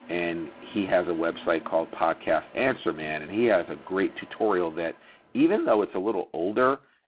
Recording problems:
phone-call audio; poor line; nothing above 4 kHz
traffic noise; faint; until 5 s; 20 dB below the speech

